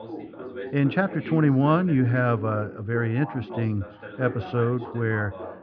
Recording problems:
muffled; very; fading above 3 kHz
high frequencies cut off; noticeable; nothing above 5.5 kHz
background chatter; noticeable; throughout; 2 voices, 15 dB below the speech

